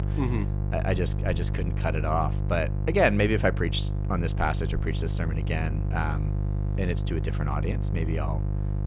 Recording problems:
high frequencies cut off; severe; nothing above 4 kHz
electrical hum; noticeable; throughout; 50 Hz, 10 dB below the speech

